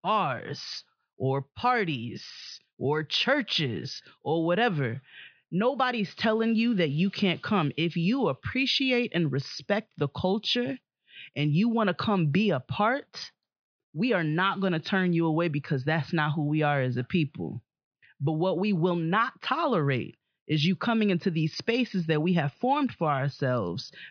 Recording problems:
high frequencies cut off; noticeable; nothing above 5.5 kHz

